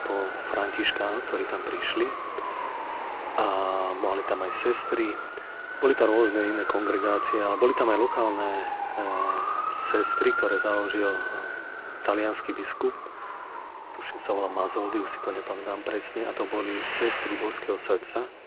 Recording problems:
phone-call audio; poor line
traffic noise; loud; throughout; 4 dB below the speech

